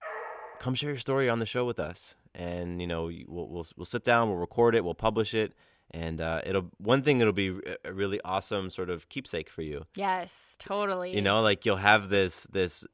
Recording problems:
high frequencies cut off; severe; nothing above 4 kHz
dog barking; noticeable; at the start; peak 10 dB below the speech

